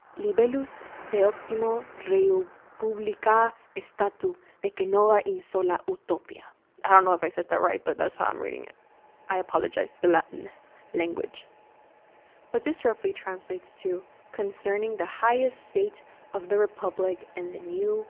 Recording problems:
phone-call audio; poor line
traffic noise; faint; throughout; 25 dB below the speech

